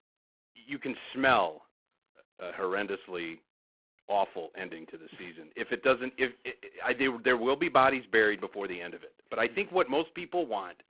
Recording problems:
phone-call audio; poor line; nothing above 3.5 kHz

